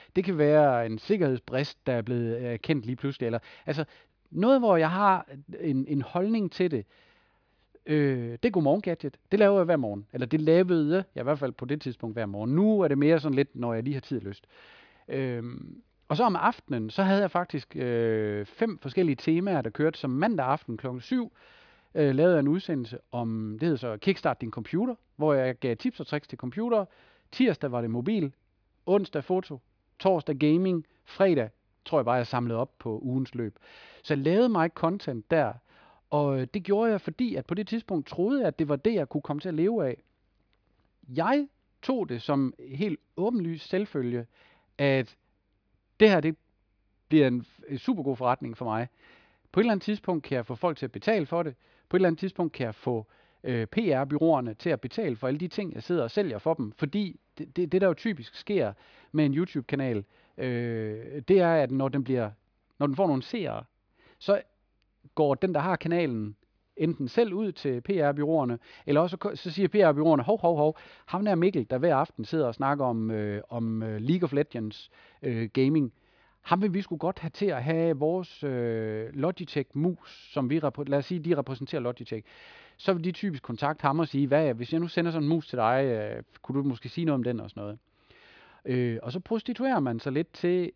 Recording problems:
high frequencies cut off; noticeable; nothing above 5.5 kHz

